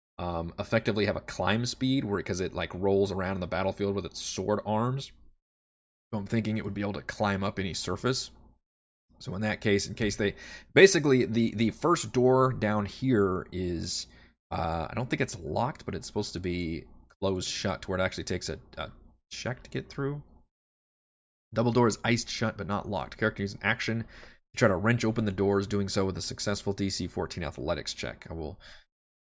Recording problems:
high frequencies cut off; noticeable; nothing above 8 kHz

